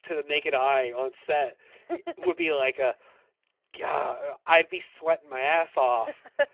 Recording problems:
phone-call audio

